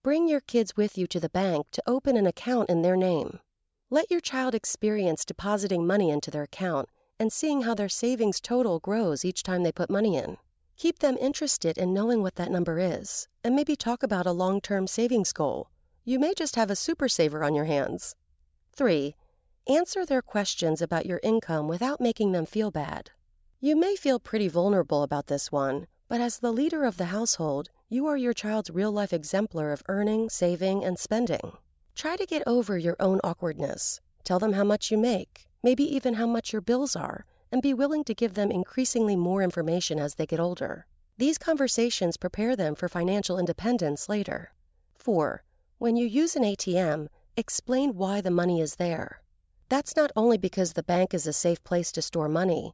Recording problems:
high frequencies cut off; noticeable; nothing above 8 kHz

